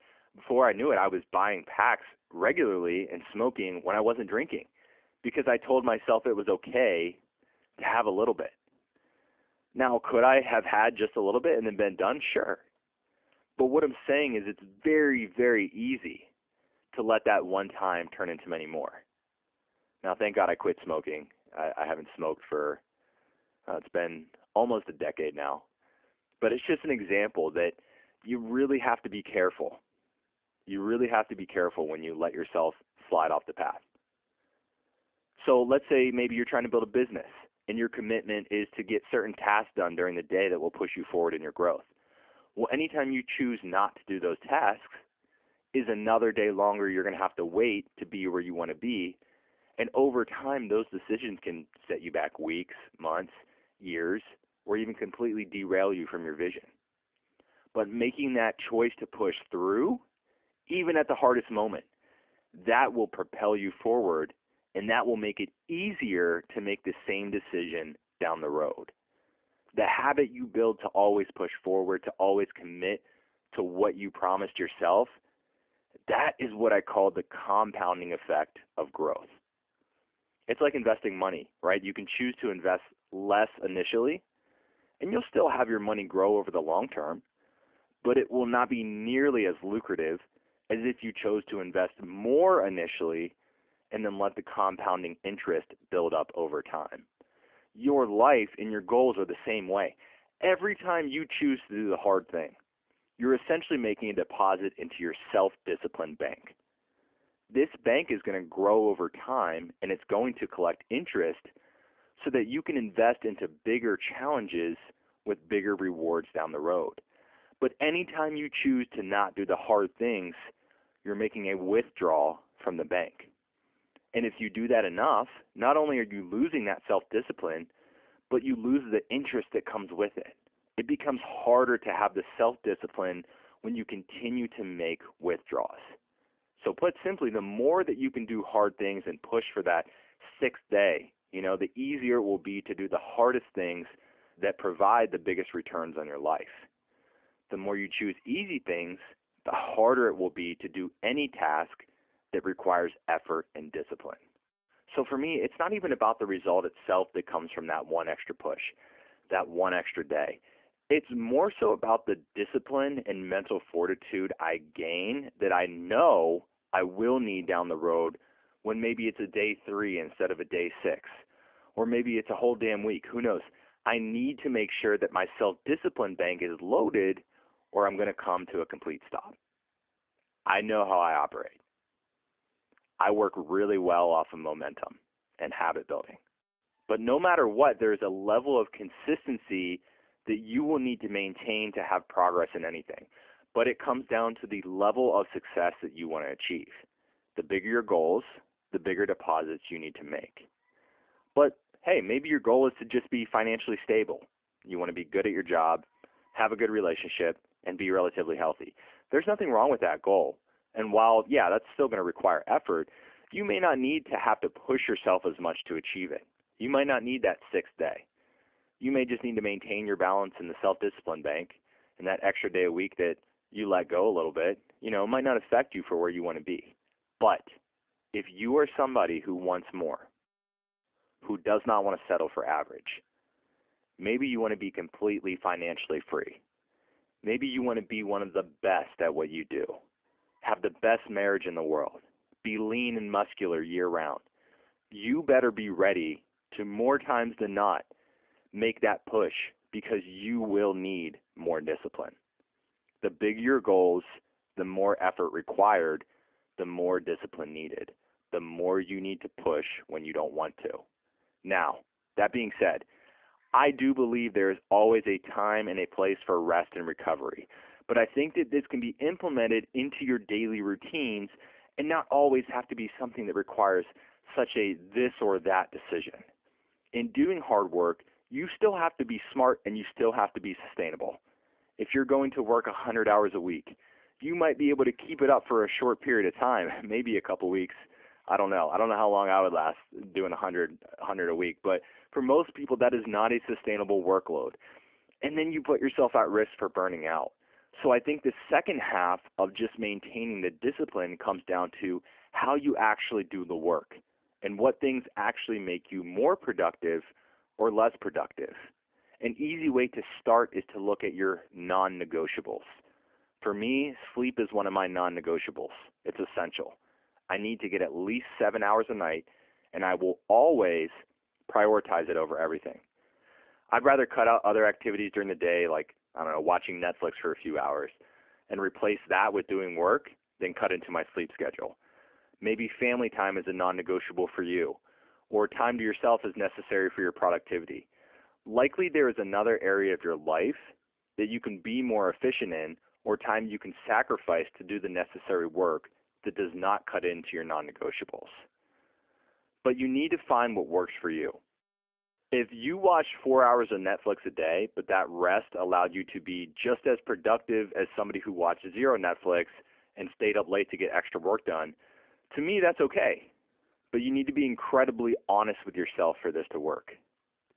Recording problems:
phone-call audio; nothing above 3 kHz

